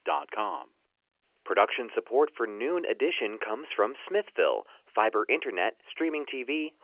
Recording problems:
phone-call audio; nothing above 3 kHz

